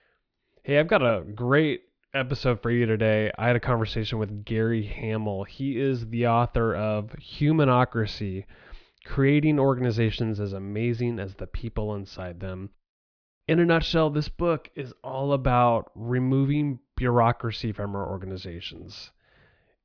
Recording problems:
high frequencies cut off; noticeable; nothing above 5.5 kHz

